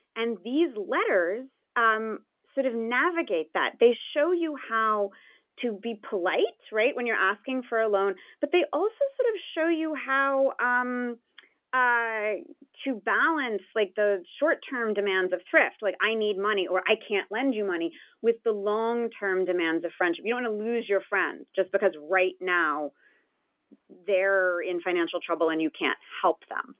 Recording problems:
phone-call audio; nothing above 3.5 kHz

